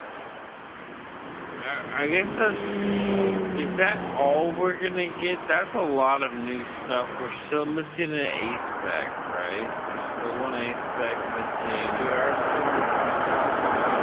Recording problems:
wrong speed, natural pitch; too slow; 0.5 times normal speed
phone-call audio; nothing above 3.5 kHz
traffic noise; loud; throughout; 2 dB below the speech

